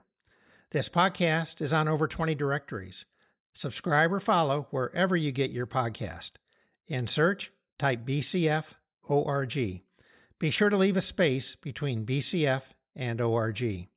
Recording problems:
high frequencies cut off; severe; nothing above 4 kHz

